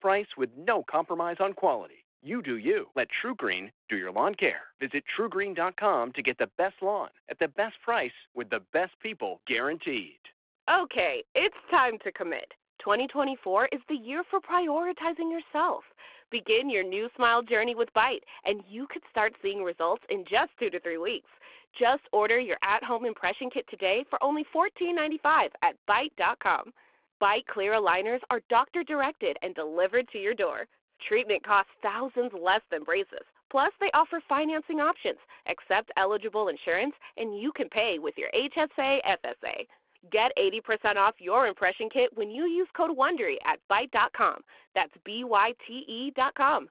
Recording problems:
phone-call audio

